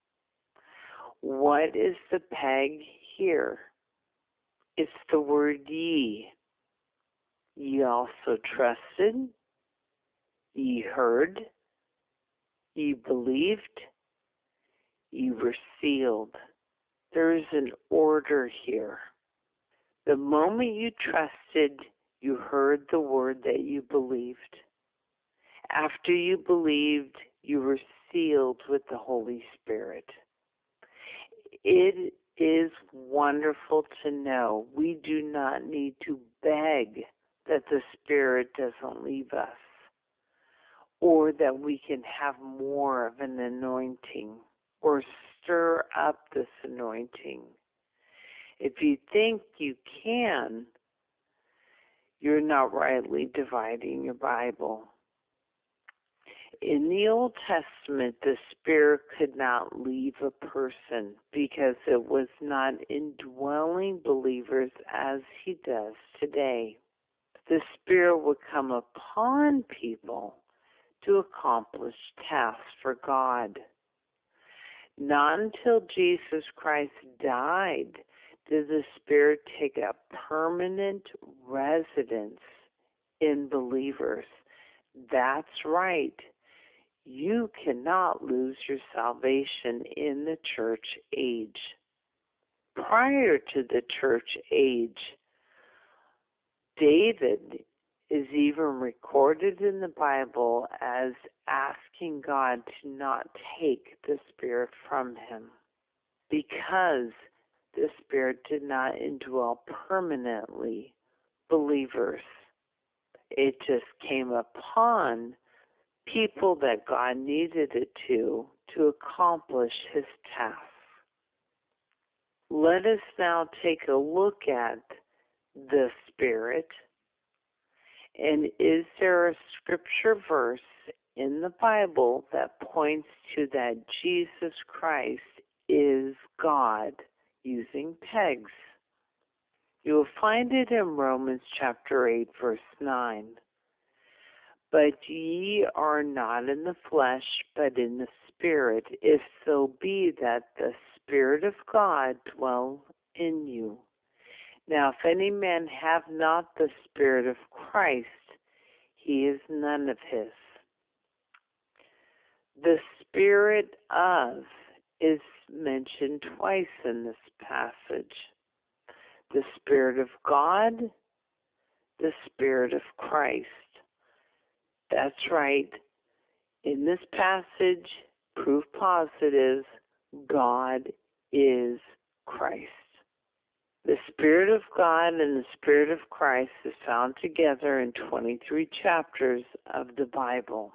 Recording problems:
wrong speed, natural pitch; too slow; 0.6 times normal speed
phone-call audio; nothing above 3.5 kHz

